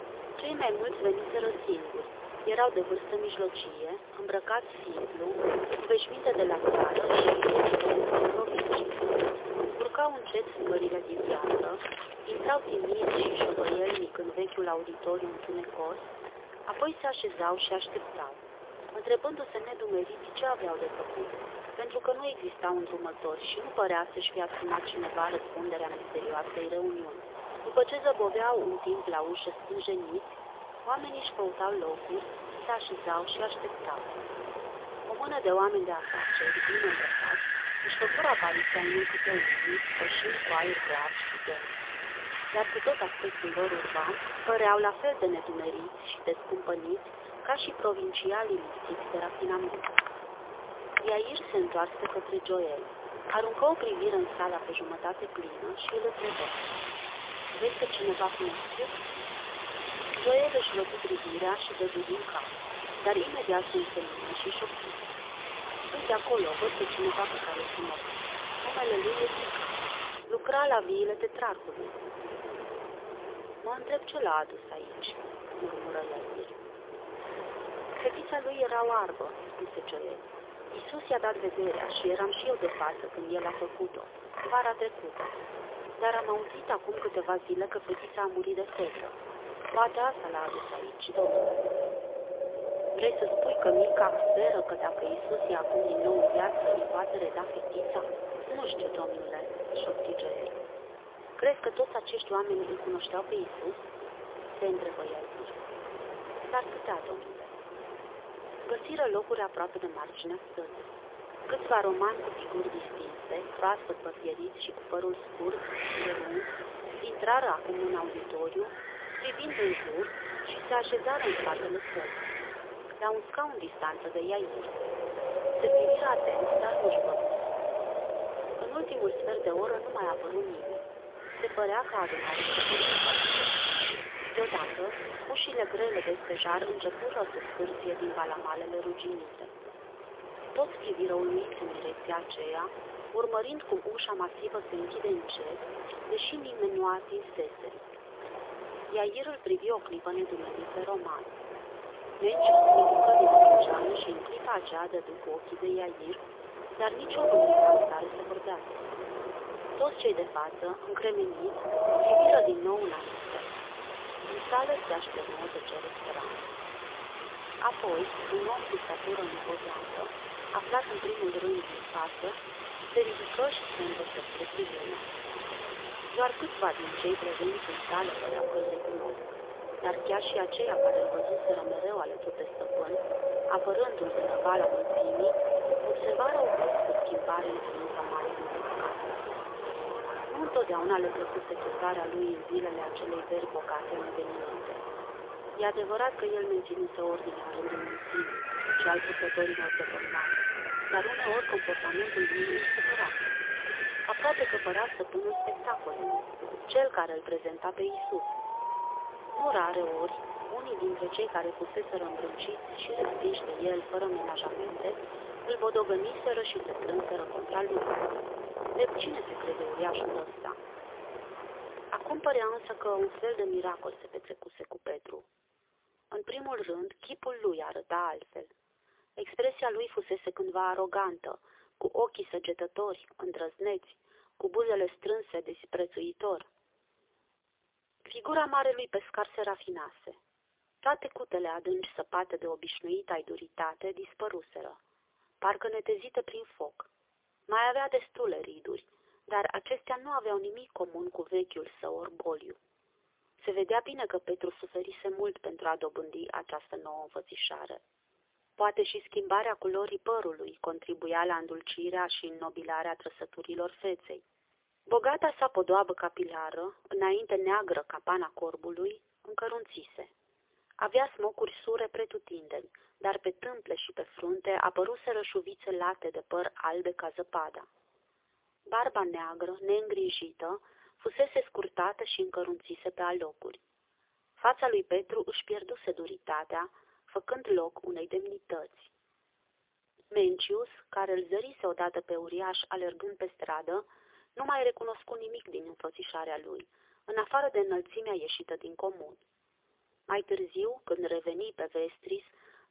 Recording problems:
phone-call audio; poor line; nothing above 3.5 kHz
wind in the background; very loud; until 3:44; 1 dB above the speech

